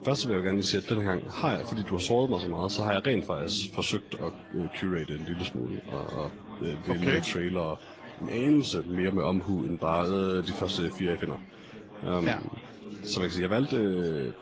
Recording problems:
high frequencies cut off; noticeable; nothing above 7.5 kHz
garbled, watery; slightly
chatter from many people; noticeable; throughout; 15 dB below the speech

